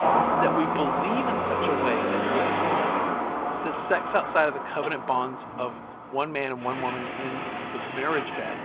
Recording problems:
phone-call audio
traffic noise; very loud; throughout; 2 dB above the speech

